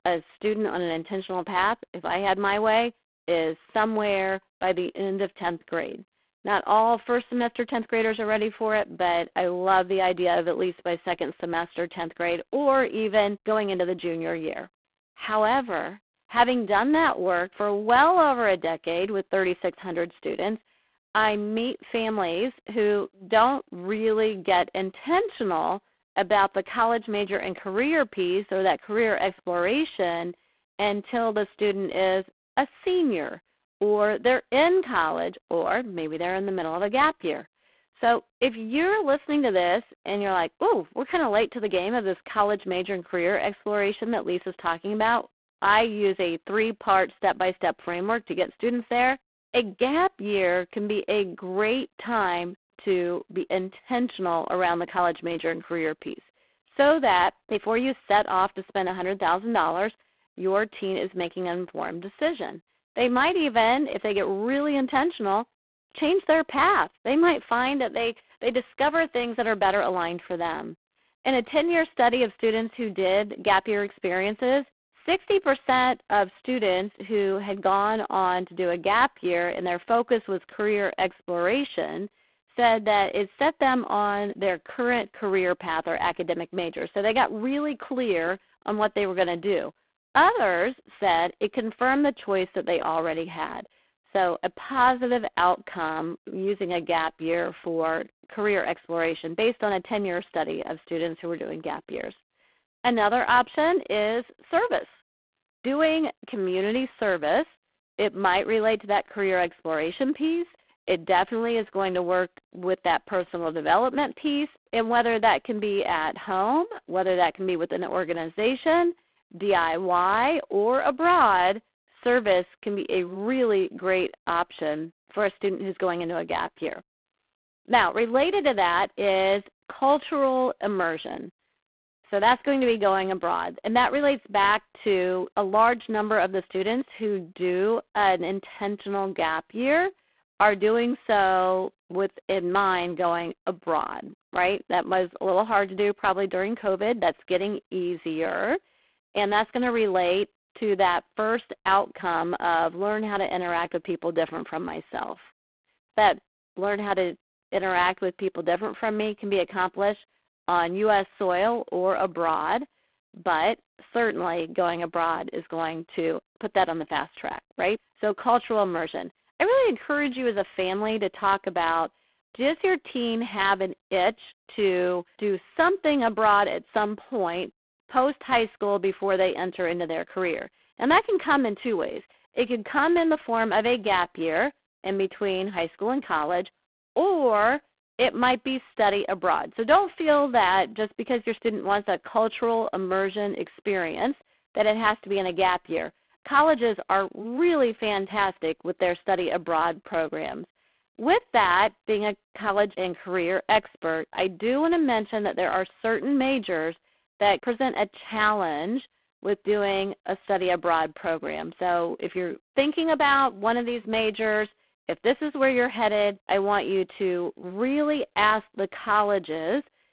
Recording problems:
phone-call audio; poor line; nothing above 3.5 kHz

